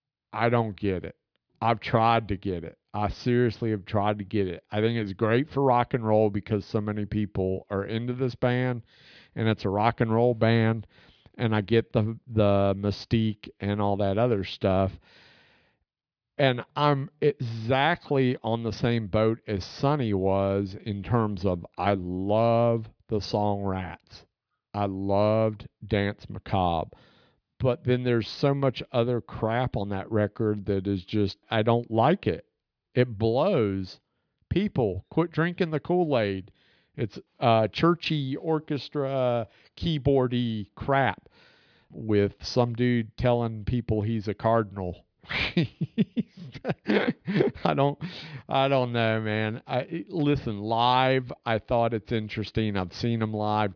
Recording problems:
high frequencies cut off; noticeable; nothing above 5.5 kHz

